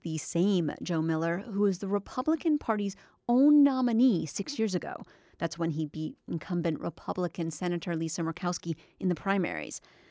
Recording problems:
high frequencies cut off; noticeable; nothing above 8 kHz

